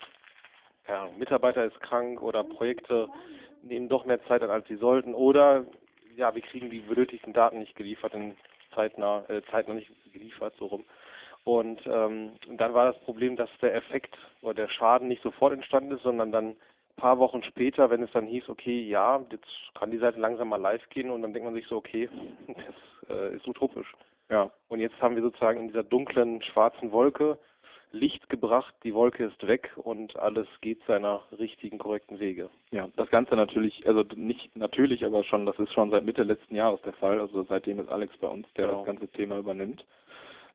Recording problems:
phone-call audio; poor line; nothing above 3.5 kHz
household noises; faint; throughout; 30 dB below the speech

